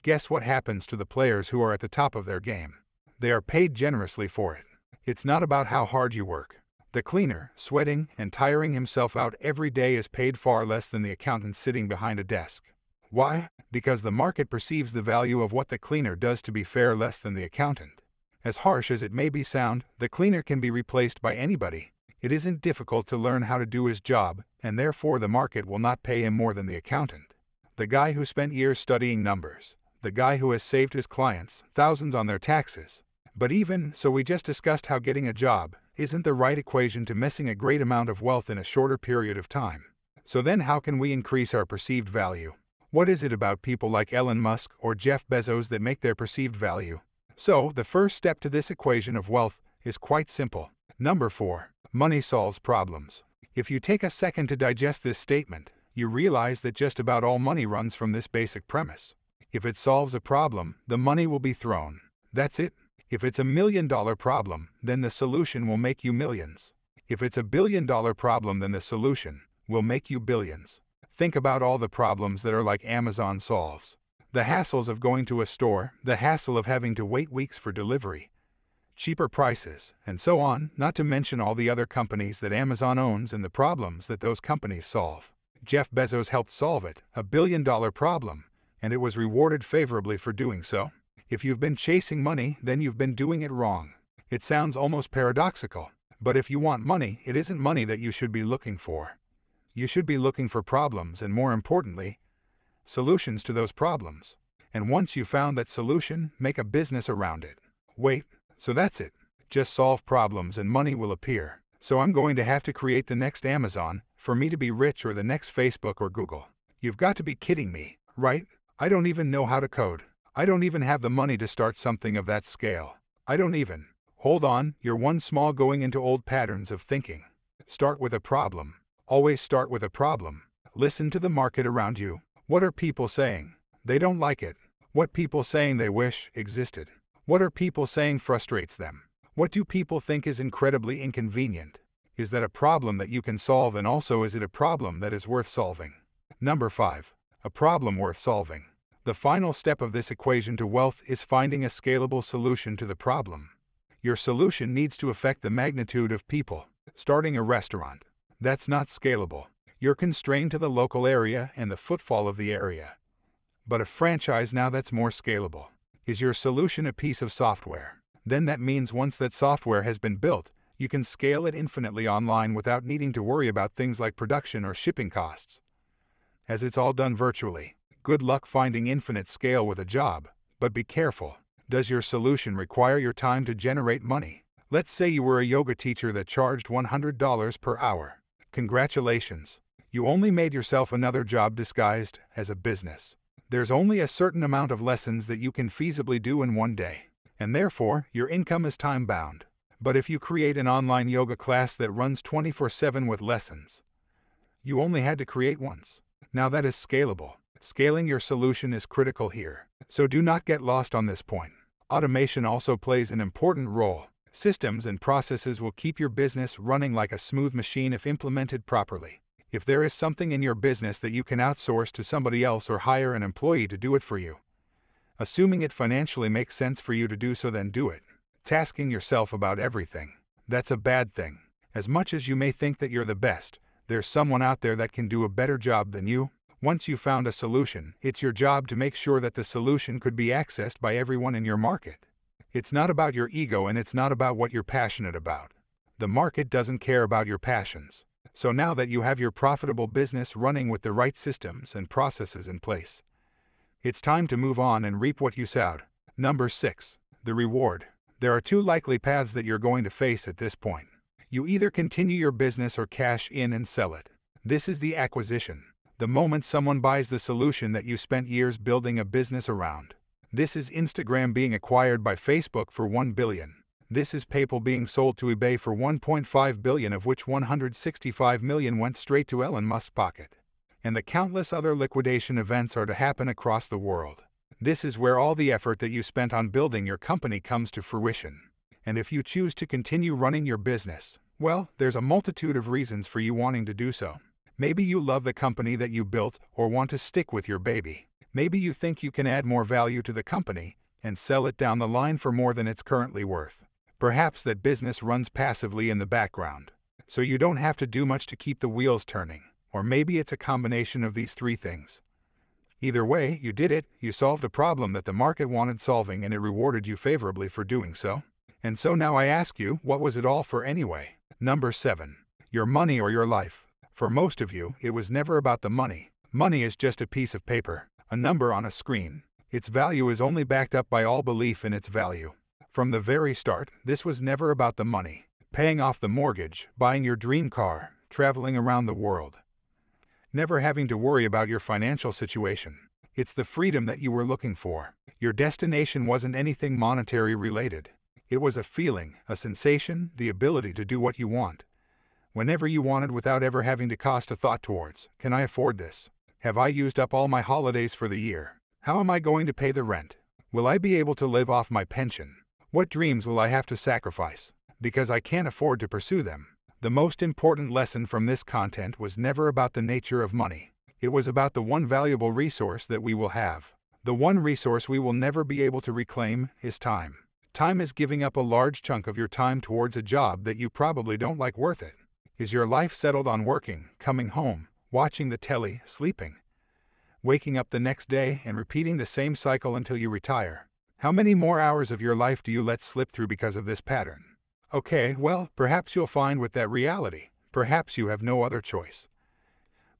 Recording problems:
high frequencies cut off; severe; nothing above 4 kHz

